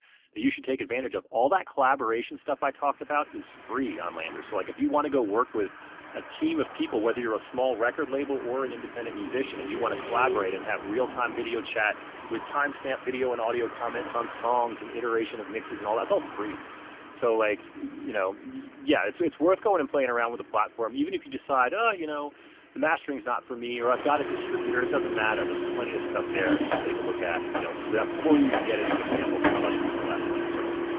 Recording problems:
phone-call audio; poor line; nothing above 3 kHz
traffic noise; loud; throughout; 4 dB below the speech

